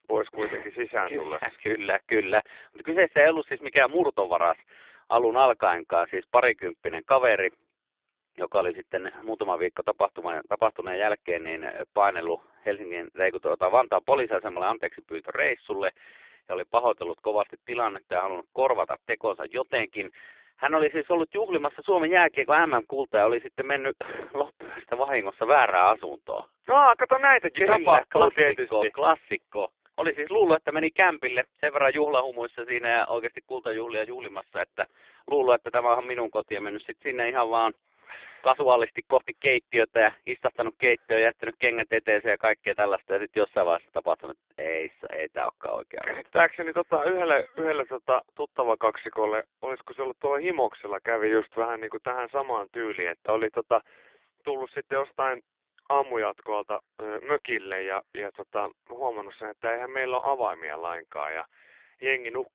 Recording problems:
phone-call audio; poor line
muffled; very slightly; fading above 4 kHz

